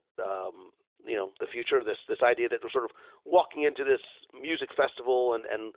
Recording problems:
phone-call audio

